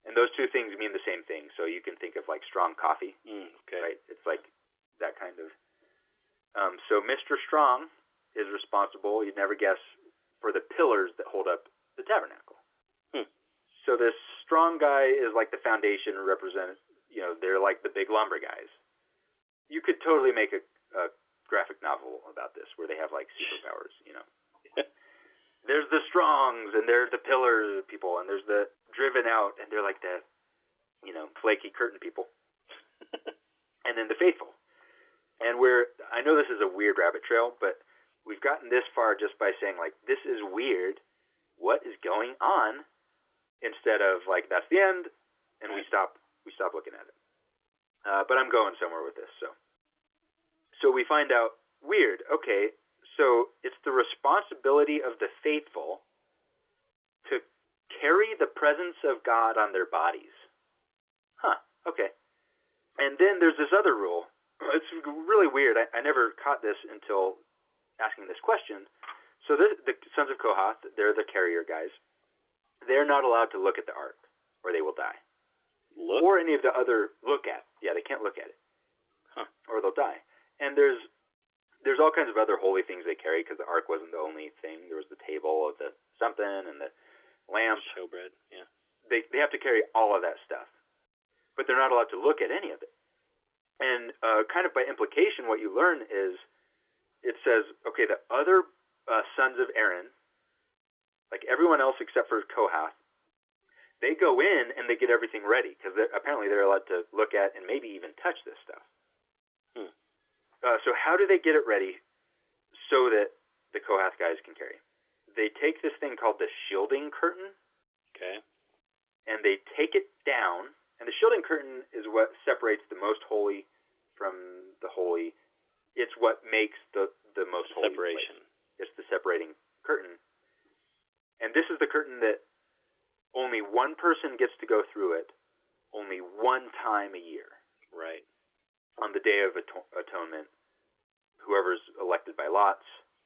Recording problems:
phone-call audio; nothing above 3.5 kHz

